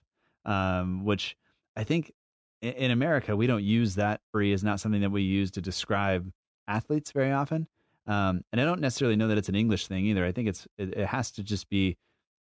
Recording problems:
high frequencies cut off; noticeable; nothing above 8 kHz

